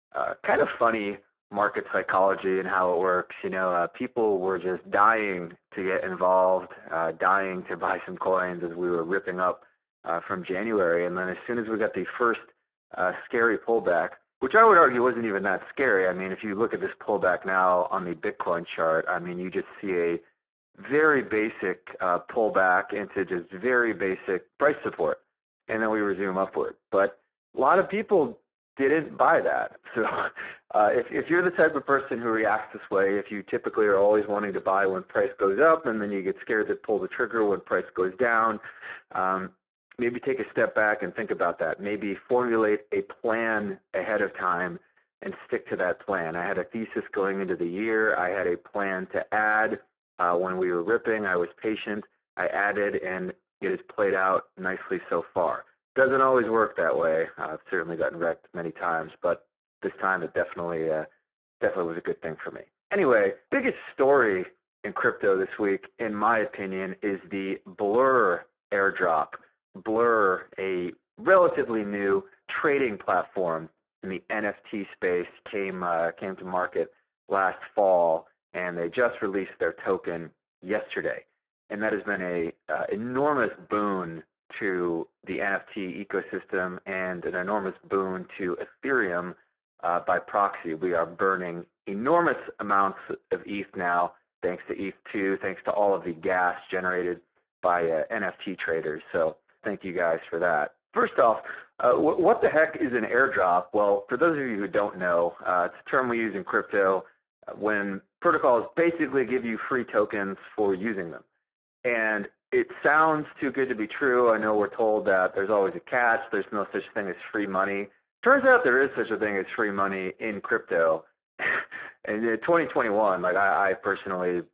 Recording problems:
phone-call audio; poor line; nothing above 3.5 kHz
muffled; very slightly; fading above 2.5 kHz

